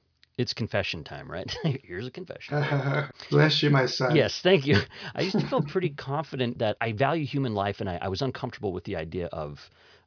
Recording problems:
high frequencies cut off; noticeable; nothing above 5.5 kHz

